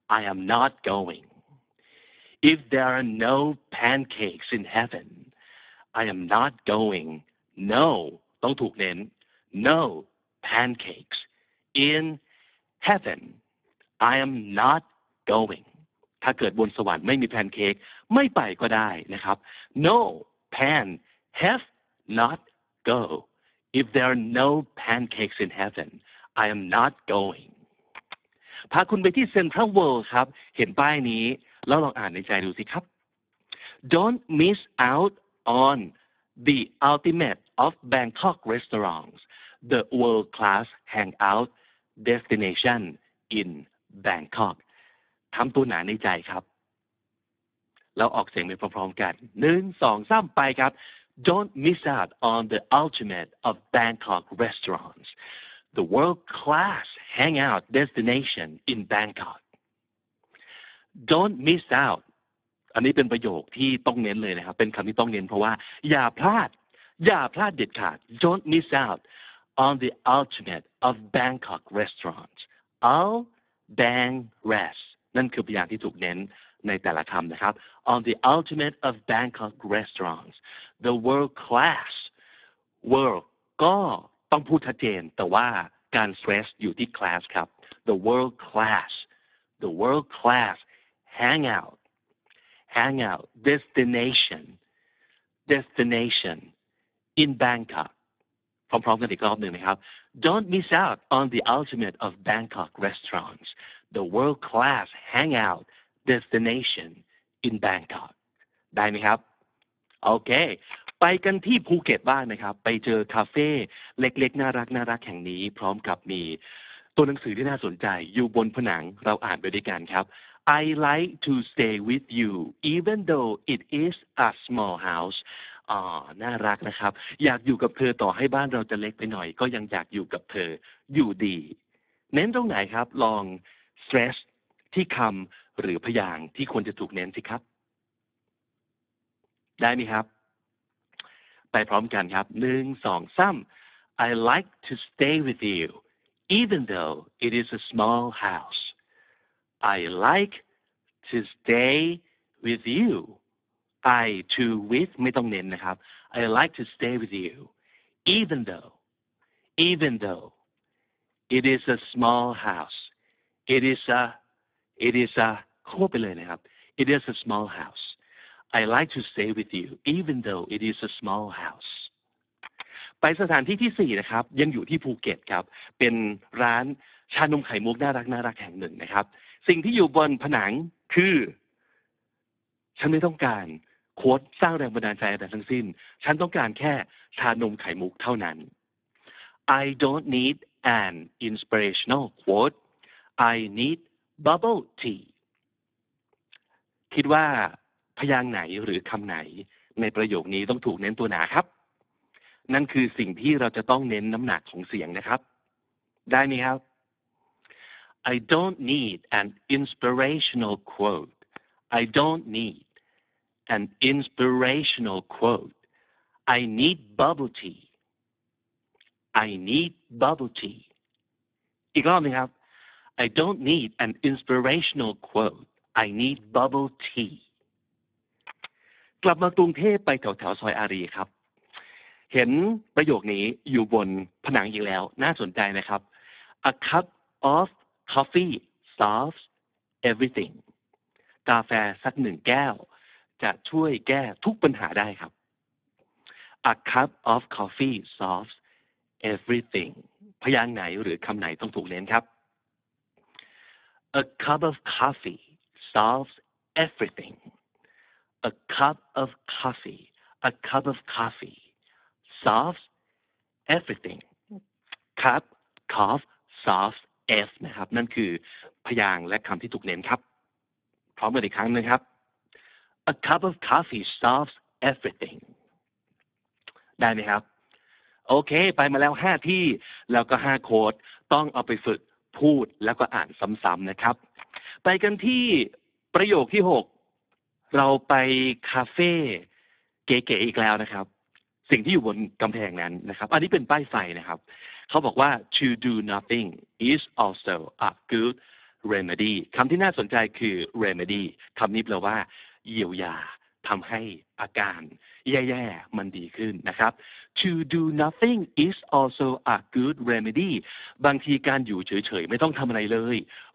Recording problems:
phone-call audio; poor line; nothing above 3.5 kHz

